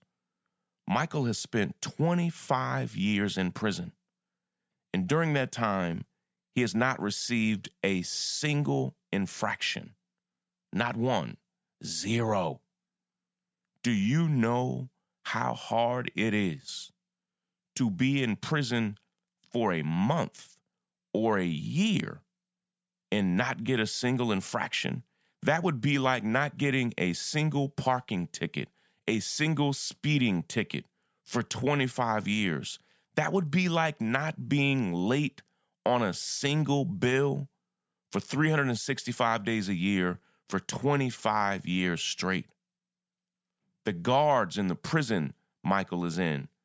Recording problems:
high frequencies cut off; noticeable; nothing above 8 kHz

